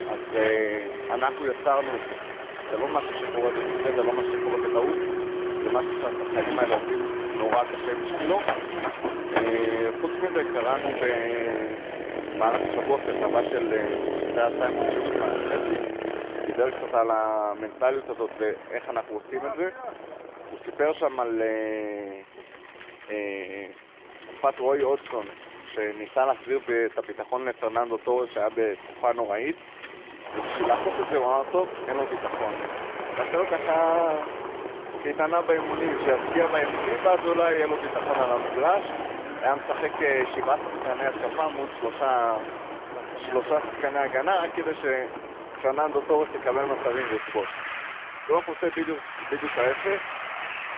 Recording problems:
phone-call audio; nothing above 3.5 kHz
traffic noise; loud; throughout; 4 dB below the speech

